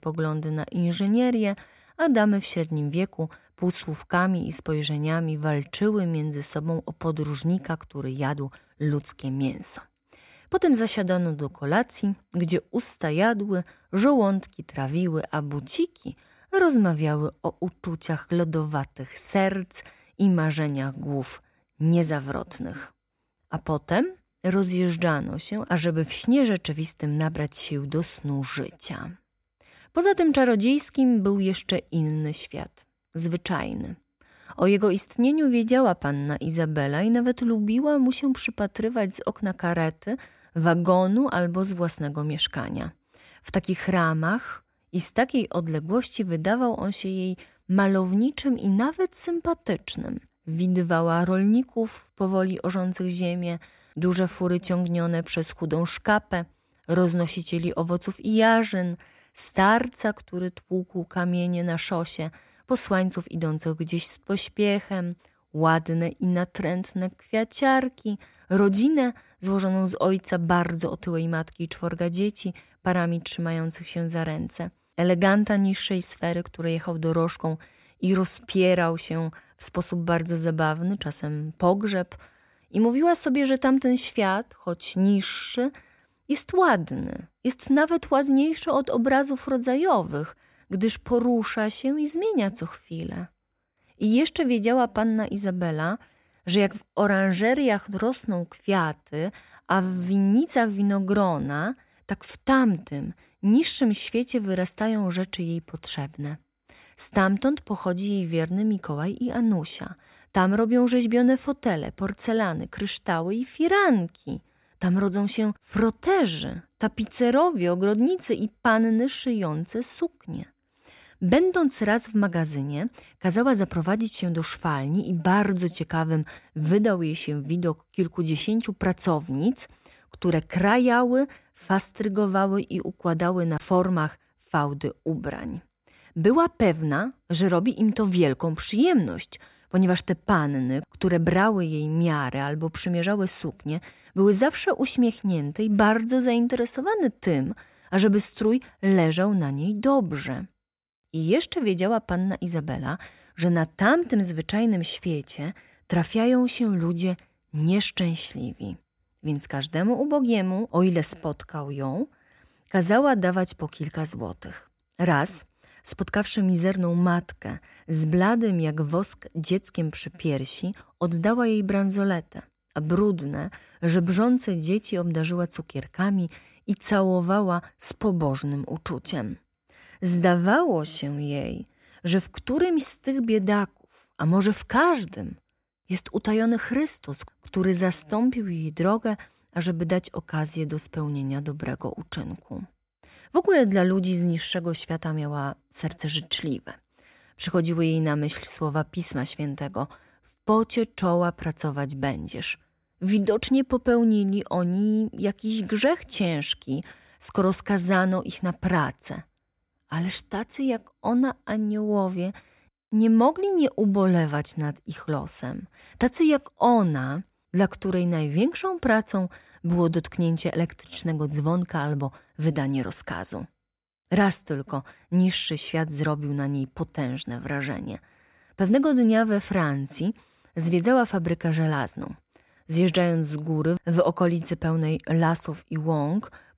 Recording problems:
high frequencies cut off; severe; nothing above 4 kHz

